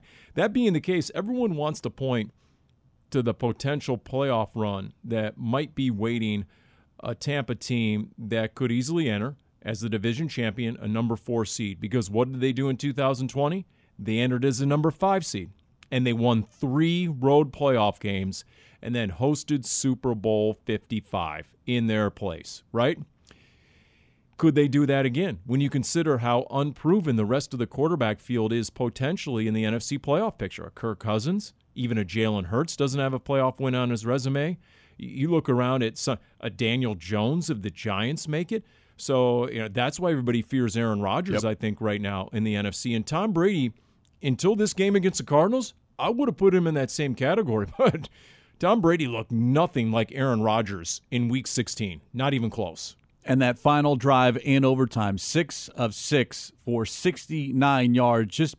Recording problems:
high frequencies cut off; noticeable; nothing above 8 kHz

